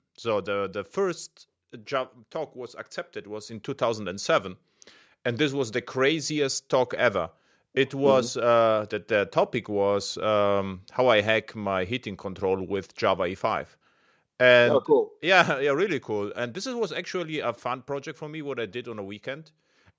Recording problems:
high frequencies cut off; noticeable; nothing above 8 kHz

